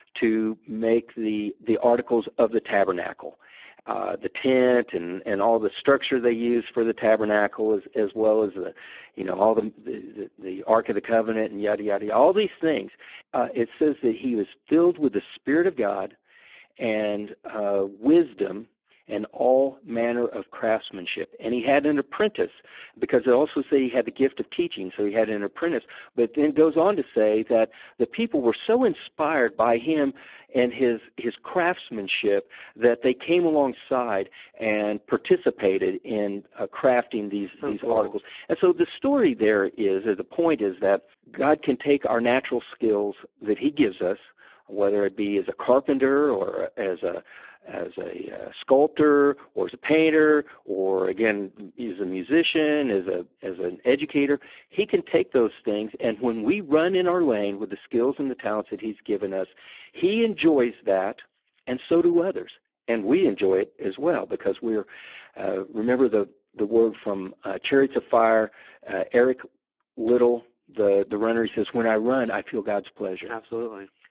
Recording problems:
phone-call audio; poor line

